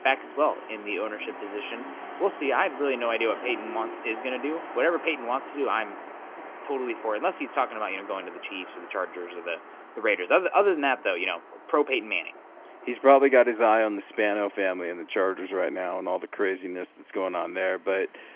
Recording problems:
phone-call audio
traffic noise; noticeable; throughout; 15 dB below the speech

